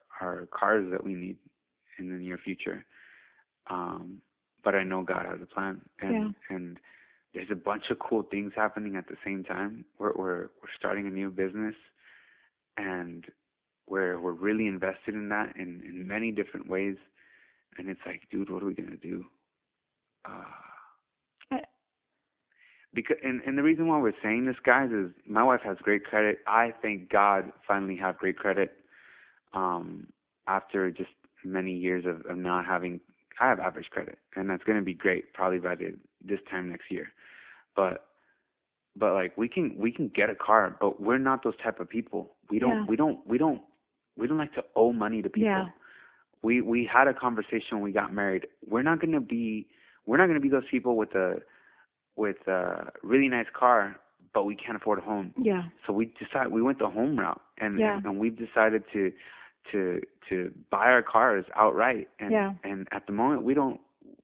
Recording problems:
phone-call audio

